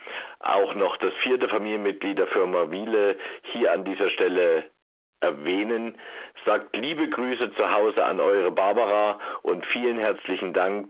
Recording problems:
squashed, flat; heavily
phone-call audio; nothing above 3.5 kHz
distortion; slight; 10 dB below the speech

